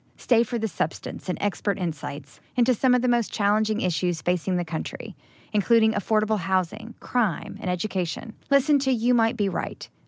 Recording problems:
high frequencies cut off; noticeable; nothing above 8 kHz

